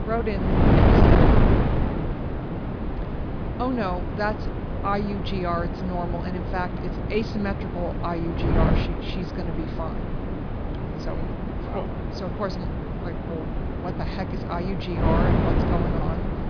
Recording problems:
high frequencies cut off; noticeable; nothing above 5.5 kHz
distortion; slight; 1.4% of the sound clipped
wind noise on the microphone; heavy; 1 dB above the speech

